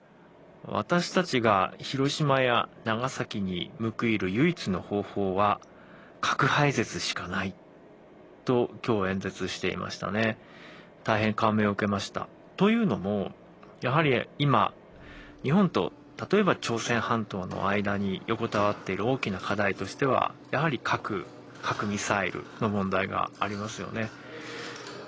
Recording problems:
high frequencies cut off; noticeable; nothing above 7.5 kHz
garbled, watery; slightly
machinery noise; faint; throughout; 20 dB below the speech

